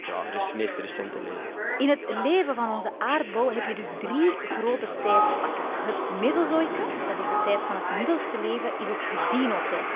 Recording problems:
phone-call audio; nothing above 3.5 kHz
animal sounds; loud; from 5 s on; 1 dB below the speech
background chatter; loud; throughout; 4 voices, 5 dB below the speech
wind noise on the microphone; occasional gusts; 15 dB below the speech

